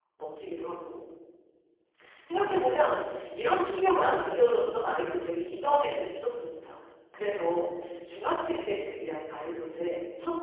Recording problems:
phone-call audio; poor line; nothing above 3 kHz
off-mic speech; far
thin; very; fading below 350 Hz
room echo; noticeable; dies away in 1.2 s

